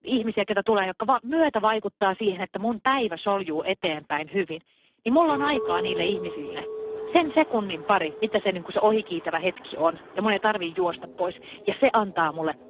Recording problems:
phone-call audio; poor line
traffic noise; faint; from 7 s on; 20 dB below the speech
clattering dishes; noticeable; from 5.5 to 9.5 s; peak 4 dB below the speech

